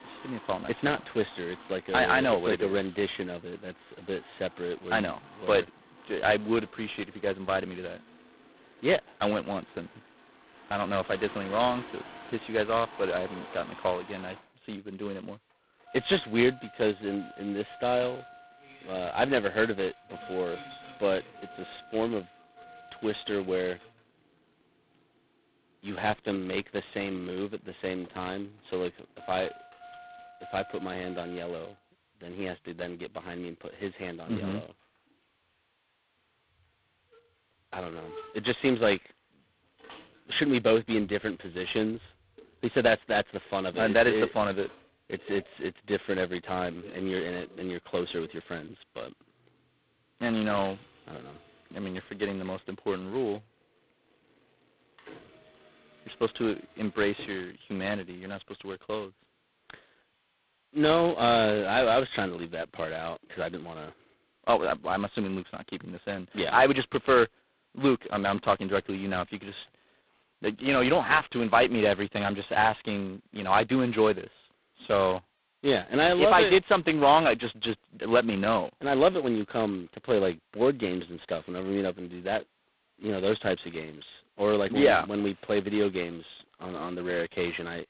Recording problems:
phone-call audio; poor line; nothing above 4 kHz
traffic noise; faint; throughout; 20 dB below the speech

